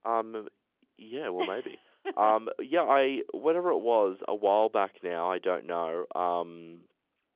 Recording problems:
phone-call audio; nothing above 3.5 kHz

